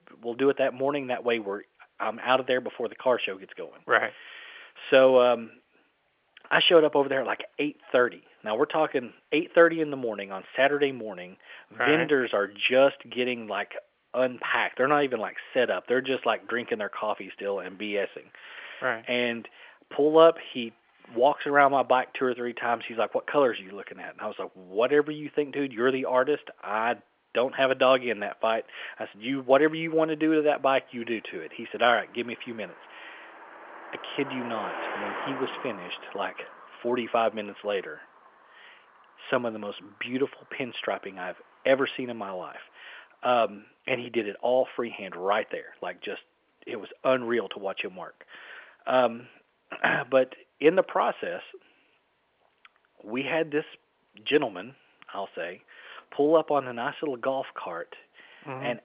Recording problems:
phone-call audio; nothing above 3.5 kHz
traffic noise; noticeable; throughout; 15 dB below the speech

